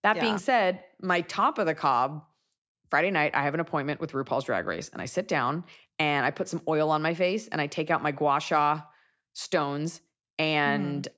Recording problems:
high frequencies cut off; noticeable; nothing above 8 kHz

